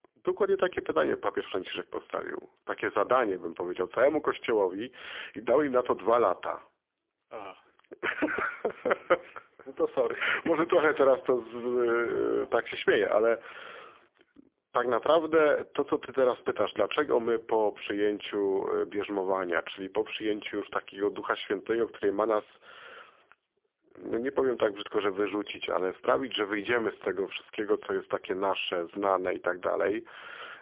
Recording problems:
phone-call audio; poor line; nothing above 3.5 kHz

